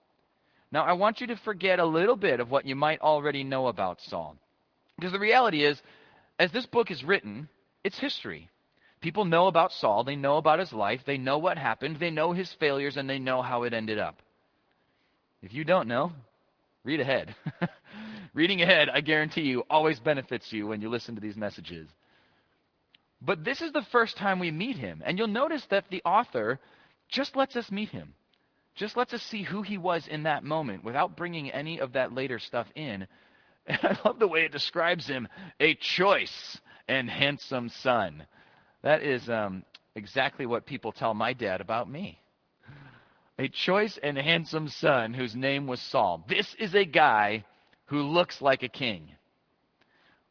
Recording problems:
high frequencies cut off; noticeable; nothing above 5.5 kHz
garbled, watery; slightly

